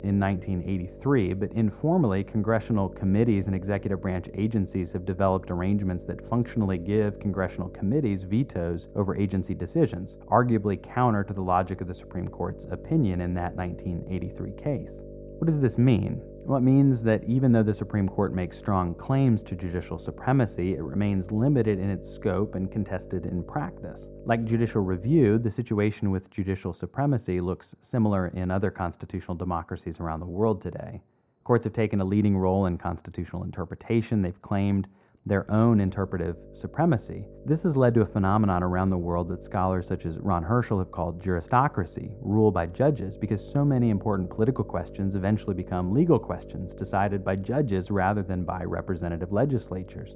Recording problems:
high frequencies cut off; severe; nothing above 4 kHz
muffled; very slightly; fading above 2.5 kHz
electrical hum; noticeable; until 25 s and from 35 s on; 50 Hz, 20 dB below the speech

